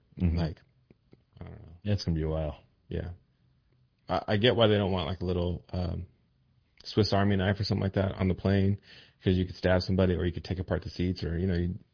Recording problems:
high frequencies cut off; noticeable; nothing above 5 kHz
garbled, watery; slightly

